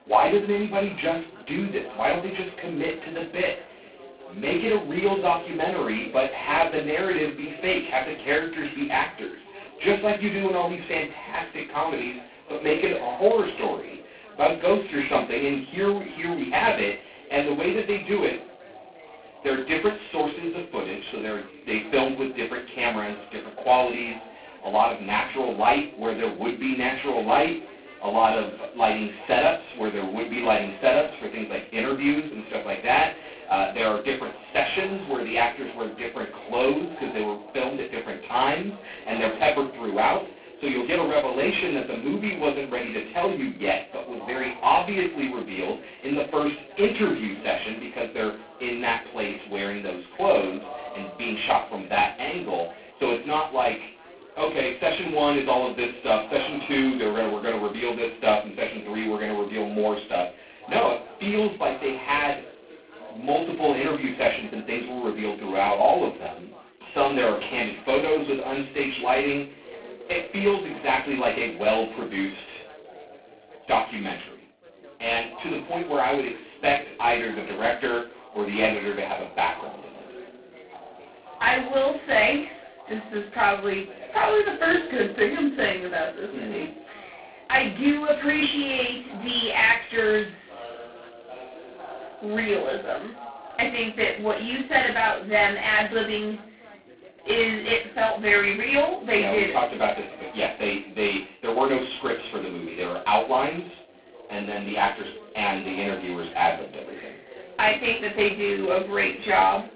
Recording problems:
phone-call audio; poor line; nothing above 4 kHz
off-mic speech; far
room echo; slight; dies away in 0.3 s
background chatter; noticeable; throughout; 4 voices, 20 dB below the speech

